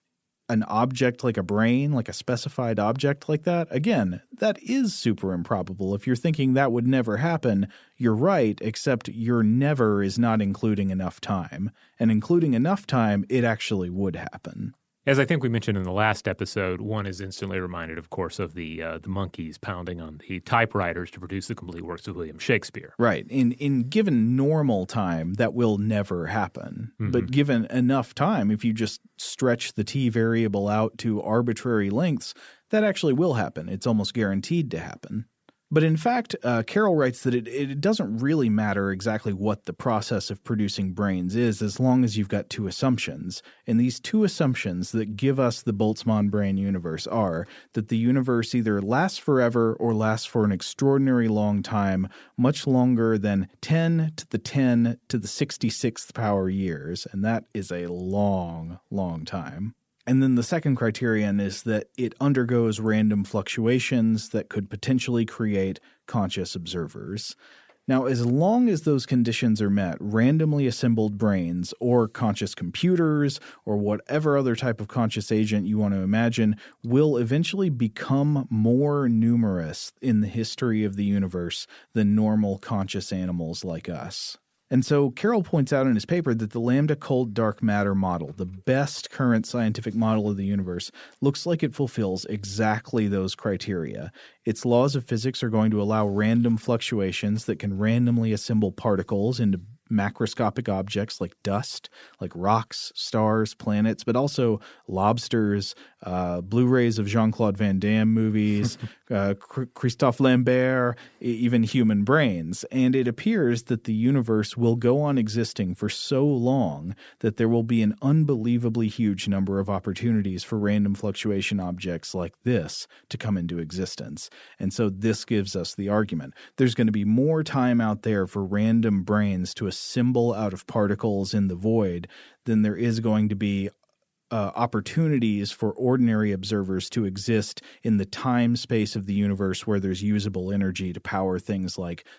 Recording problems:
high frequencies cut off; noticeable; nothing above 8 kHz

